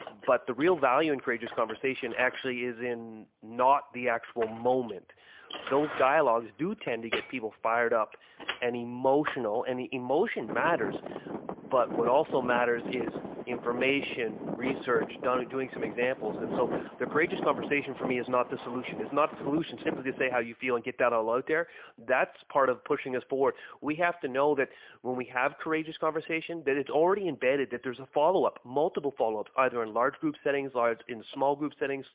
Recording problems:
phone-call audio; poor line
traffic noise; loud; until 20 s; 9 dB below the speech

